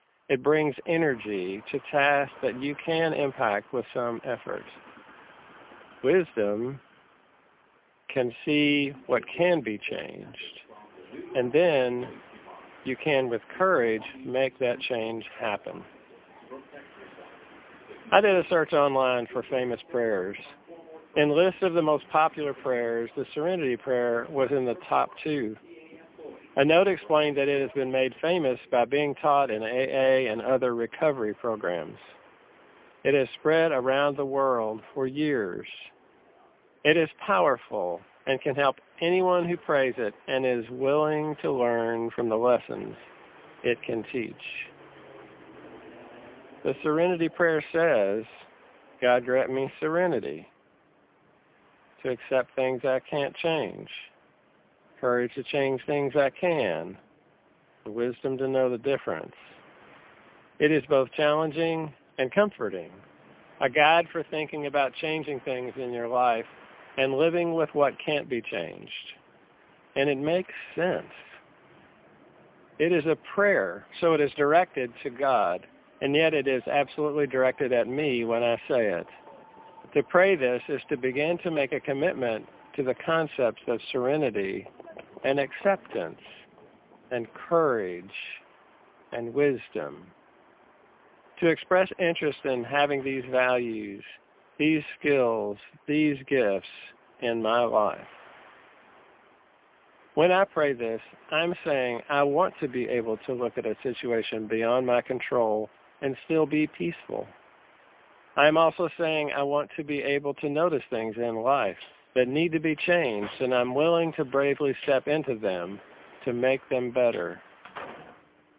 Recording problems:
phone-call audio; poor line; nothing above 3.5 kHz
train or aircraft noise; faint; throughout; 25 dB below the speech

